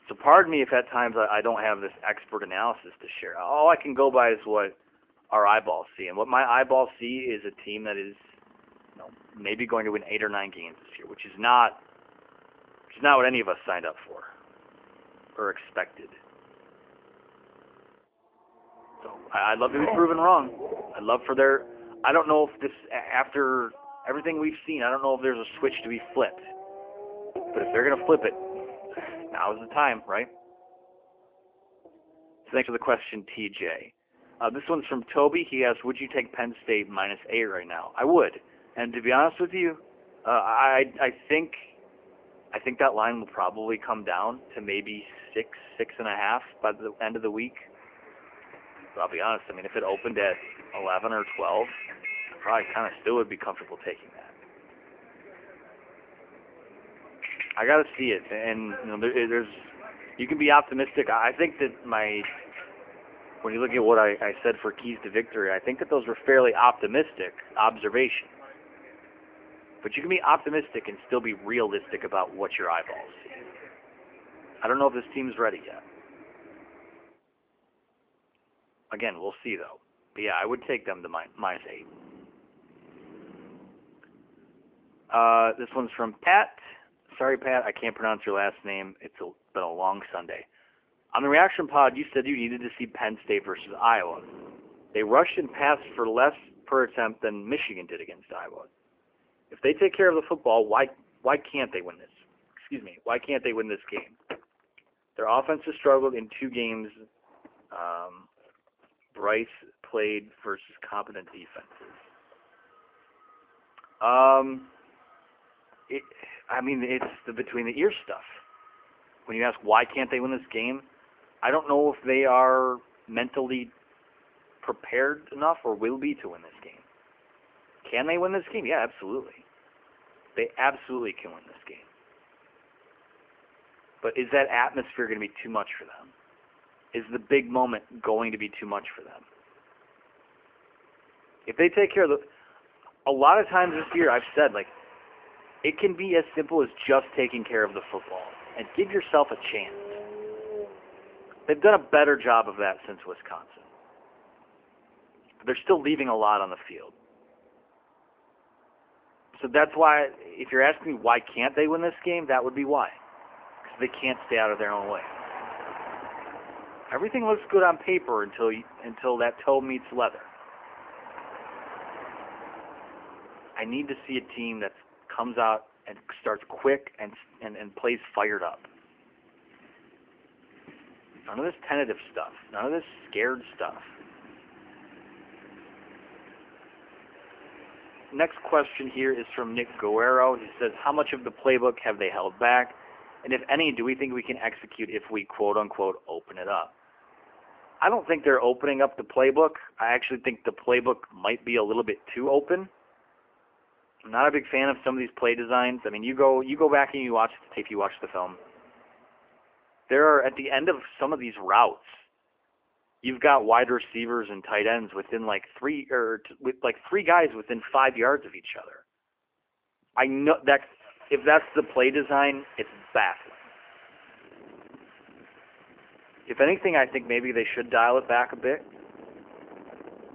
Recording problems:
phone-call audio; nothing above 3 kHz
traffic noise; noticeable; throughout; 20 dB below the speech

